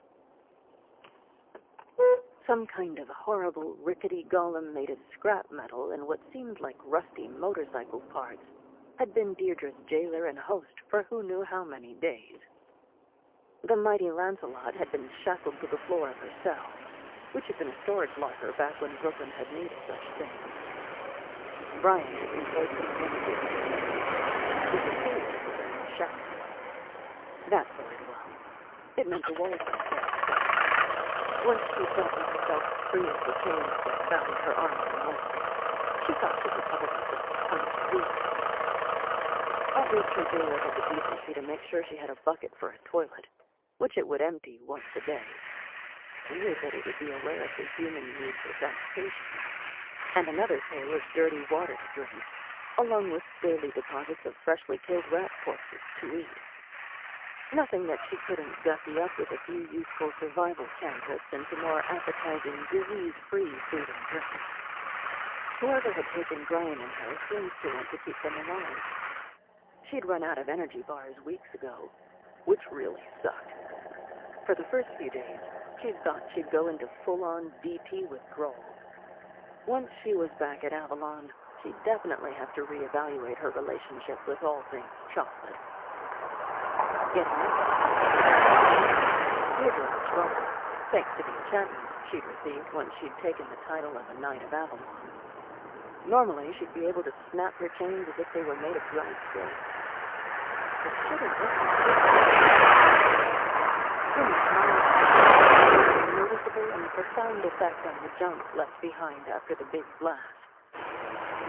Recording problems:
phone-call audio; poor line; nothing above 3 kHz
traffic noise; very loud; throughout; 6 dB above the speech

